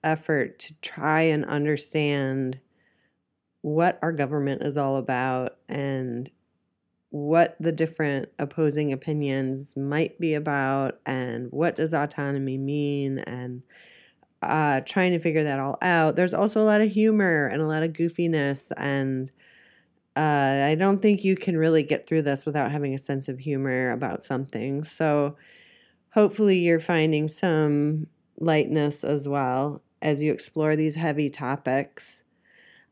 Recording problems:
high frequencies cut off; severe; nothing above 4 kHz

